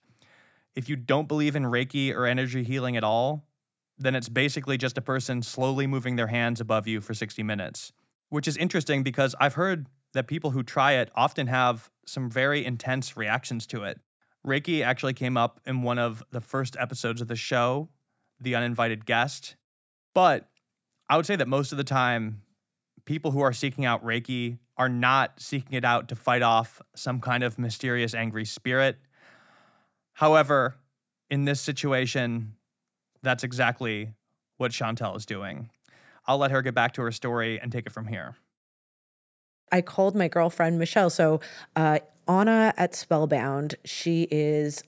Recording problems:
high frequencies cut off; noticeable; nothing above 8 kHz

